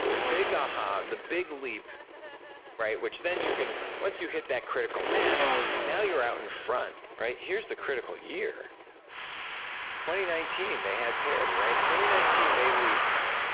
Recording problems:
phone-call audio; poor line; nothing above 3.5 kHz
traffic noise; very loud; throughout; 4 dB above the speech

